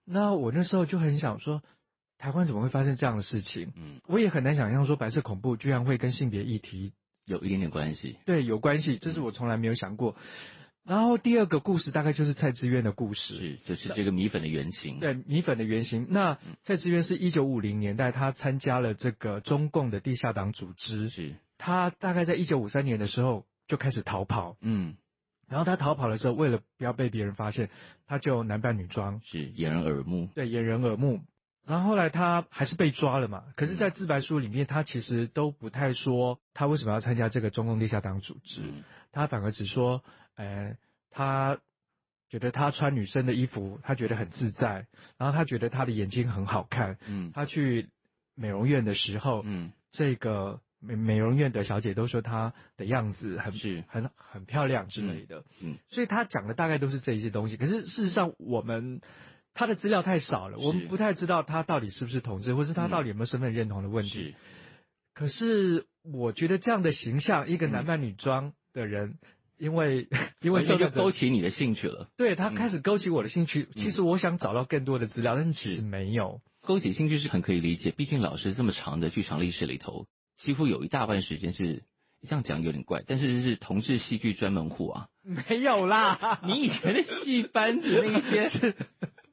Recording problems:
high frequencies cut off; severe; nothing above 4 kHz
garbled, watery; slightly

